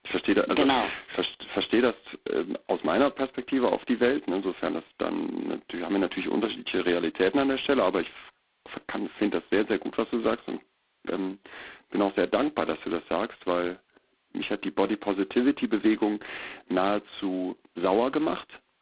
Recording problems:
phone-call audio; poor line; nothing above 4 kHz

